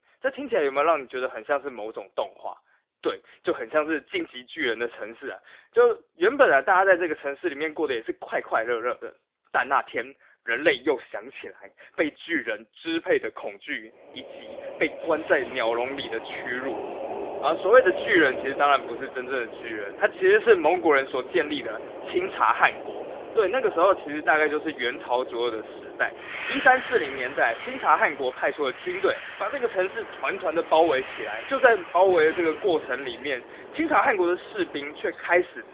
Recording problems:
phone-call audio; nothing above 3.5 kHz
wind in the background; noticeable; from 14 s on; 10 dB below the speech

